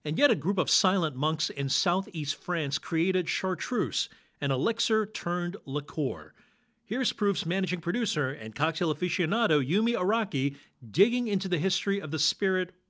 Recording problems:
high frequencies cut off; noticeable; nothing above 8 kHz

